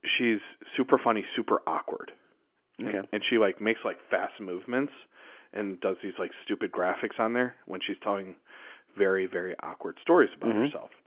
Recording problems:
phone-call audio; nothing above 3.5 kHz

